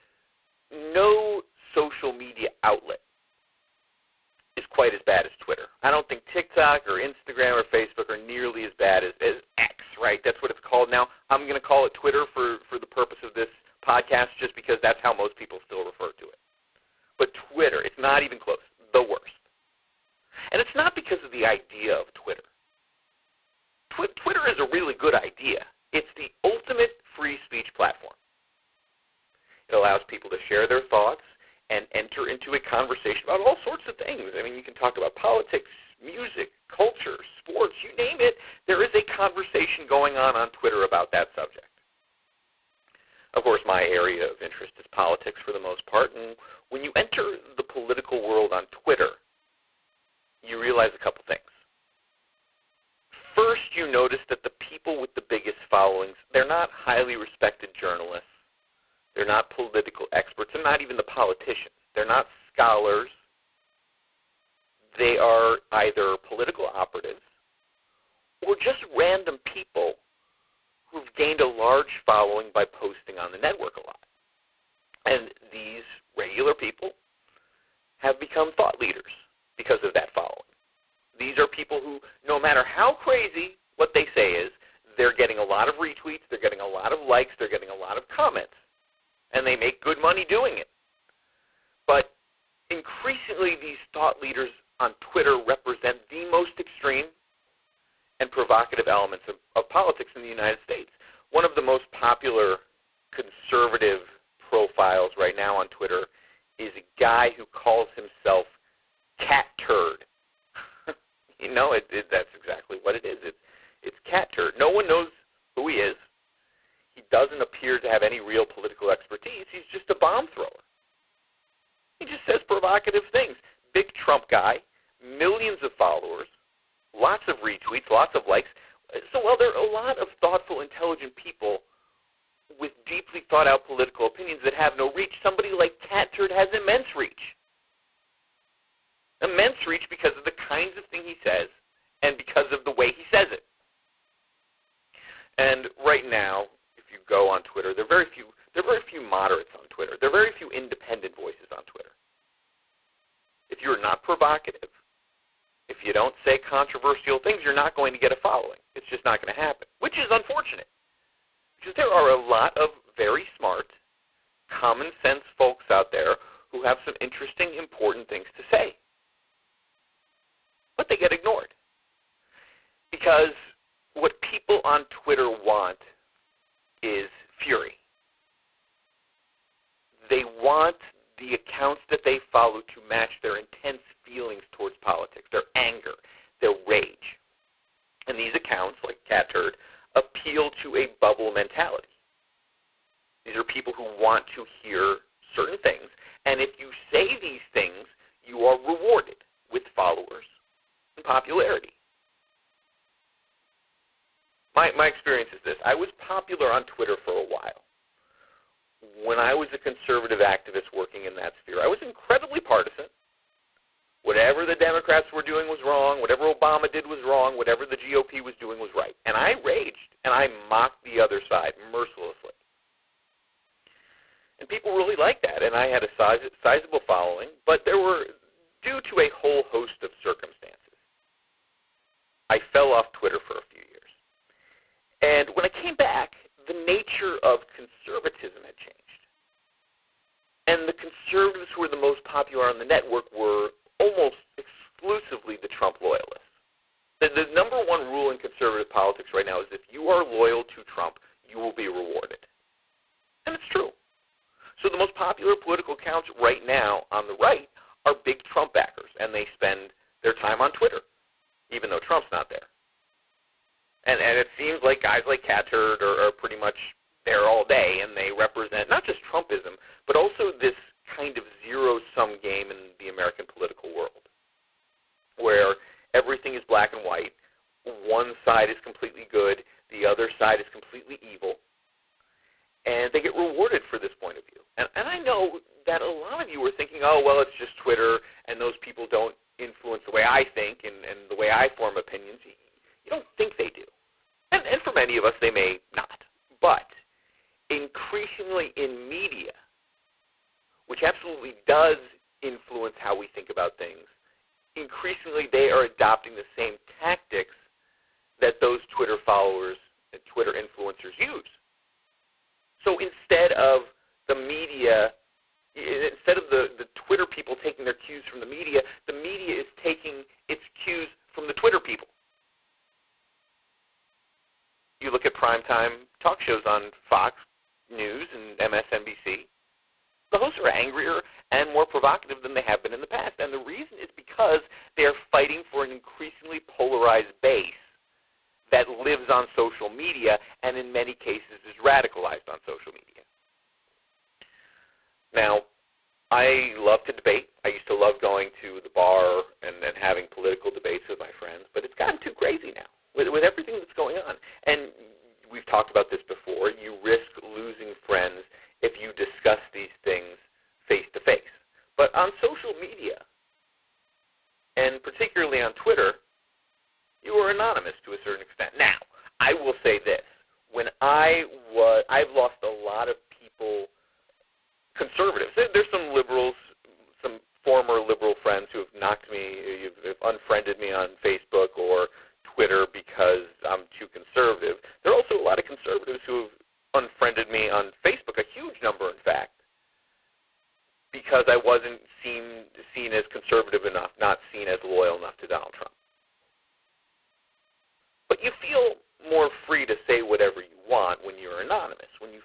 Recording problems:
phone-call audio; poor line; nothing above 4 kHz

